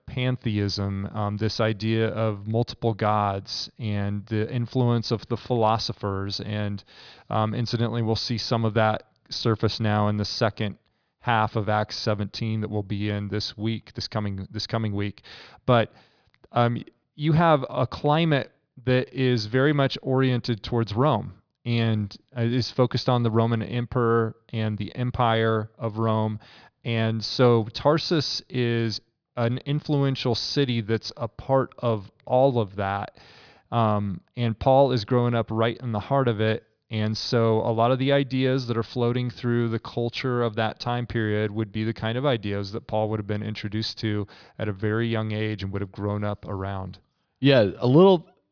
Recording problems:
high frequencies cut off; noticeable; nothing above 5.5 kHz

